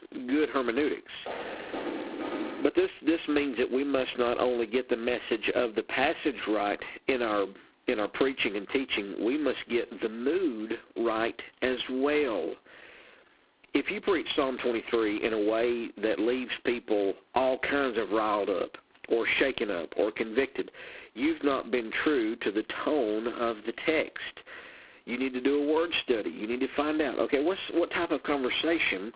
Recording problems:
phone-call audio; poor line; nothing above 4 kHz
squashed, flat; somewhat
door banging; noticeable; from 1.5 to 2.5 s; peak 5 dB below the speech

